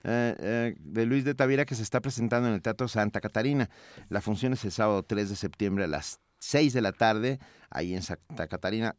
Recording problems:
high frequencies cut off; noticeable; nothing above 8 kHz

